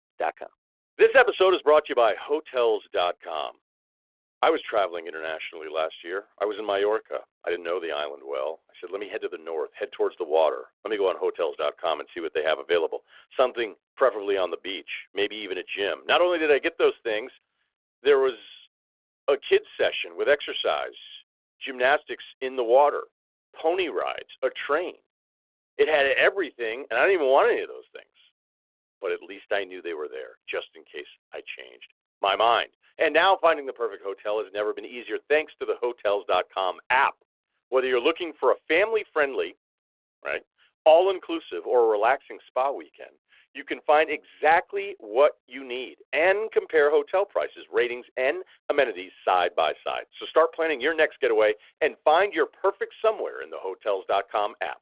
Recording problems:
phone-call audio

